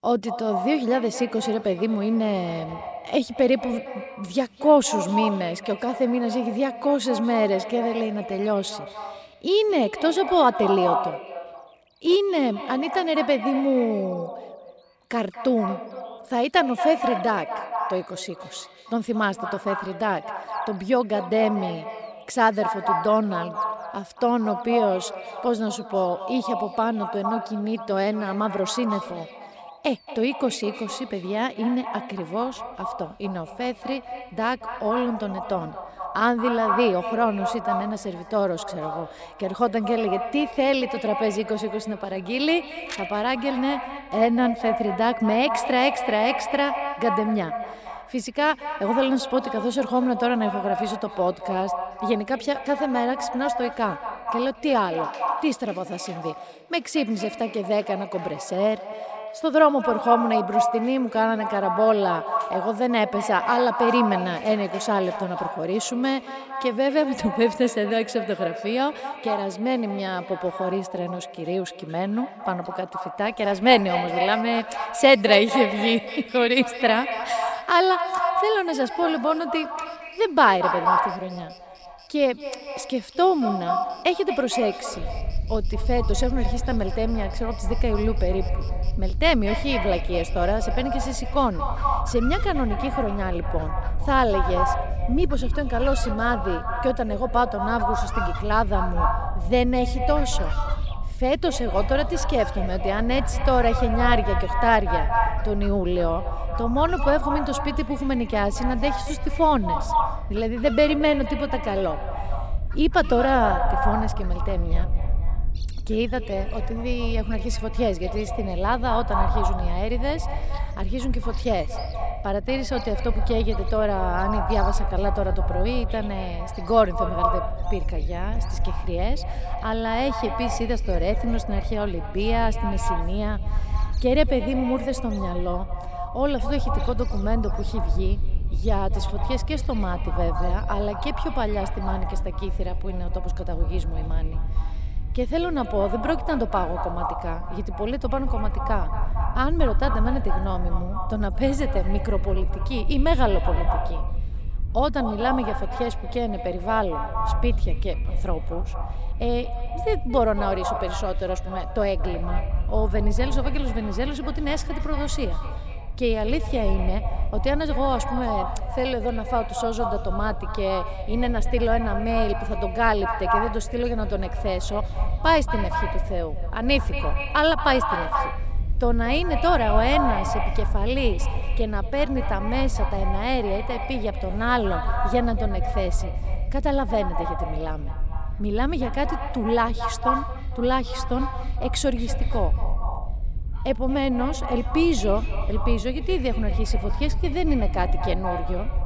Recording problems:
echo of what is said; strong; throughout; 230 ms later, 6 dB below the speech
high frequencies cut off; noticeable; nothing above 8 kHz
wind noise on the microphone; occasional gusts; from 1:25 on; 25 dB below the speech
animal sounds; faint; throughout; 25 dB below the speech

